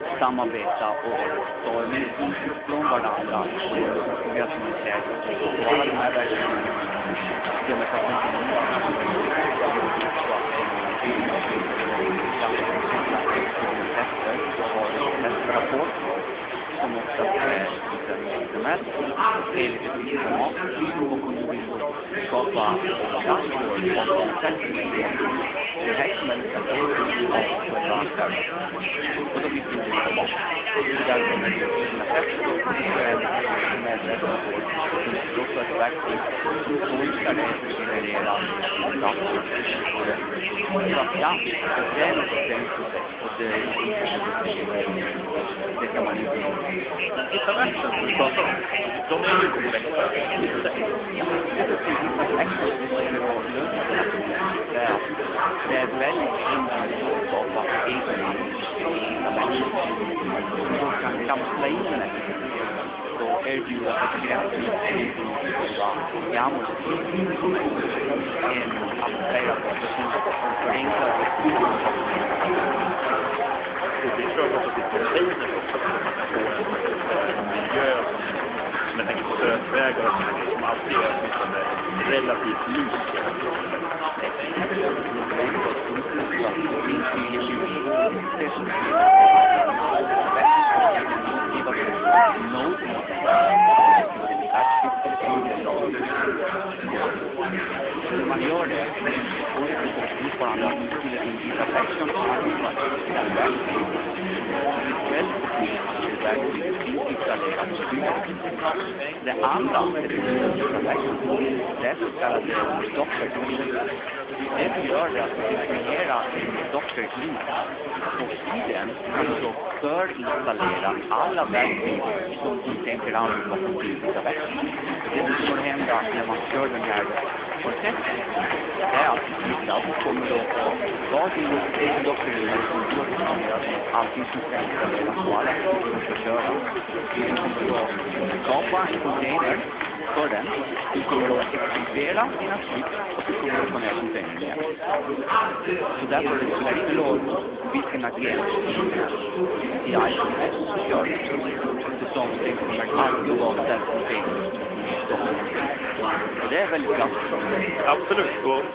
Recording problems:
phone-call audio; nothing above 3.5 kHz
chatter from many people; very loud; throughout; 4 dB above the speech
background music; loud; throughout; 7 dB below the speech
animal sounds; very faint; throughout; 25 dB below the speech

